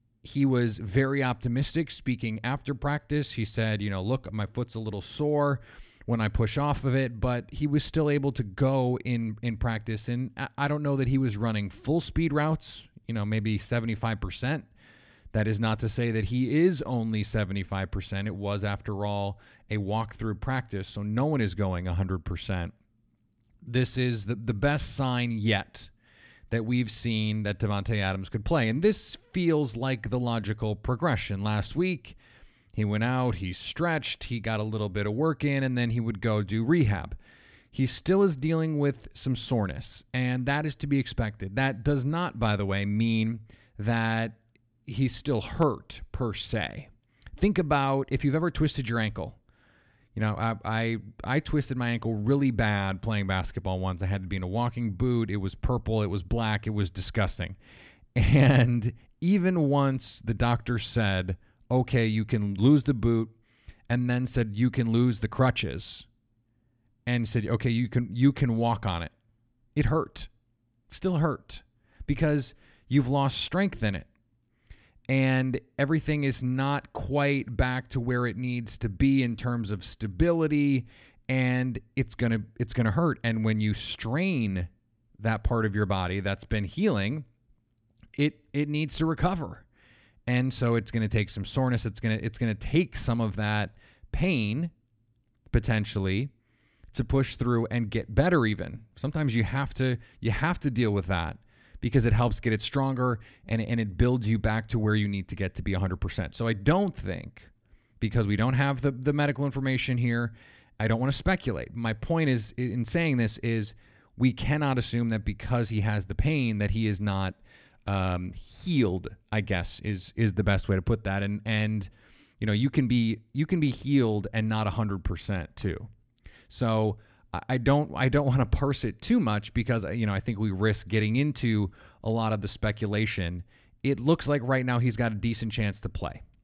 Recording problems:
high frequencies cut off; severe; nothing above 4 kHz

